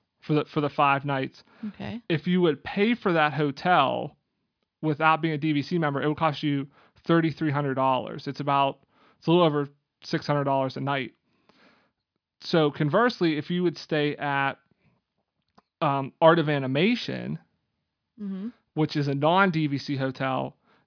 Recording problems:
high frequencies cut off; noticeable; nothing above 5.5 kHz

